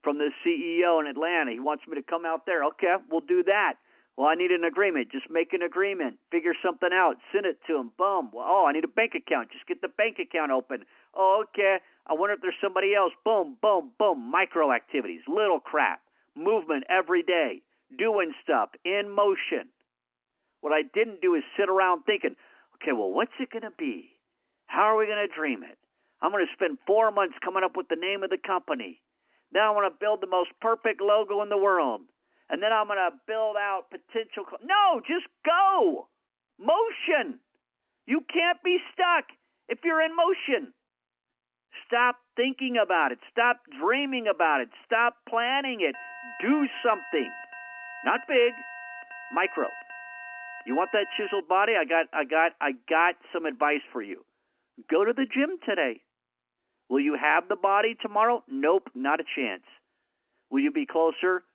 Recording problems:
phone-call audio; nothing above 3 kHz
alarm; faint; from 46 to 51 s; peak 15 dB below the speech

